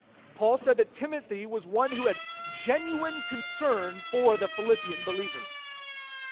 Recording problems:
phone-call audio
traffic noise; faint; throughout; 25 dB below the speech
siren; noticeable; from 2 s on; peak 5 dB below the speech

